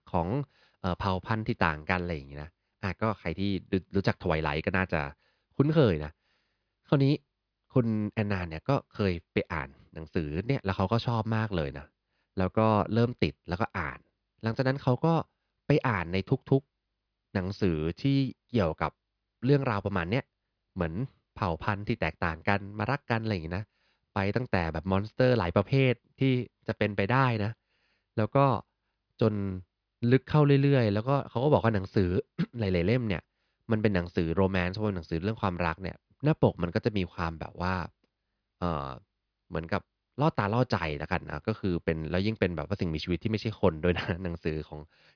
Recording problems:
high frequencies cut off; noticeable; nothing above 5.5 kHz

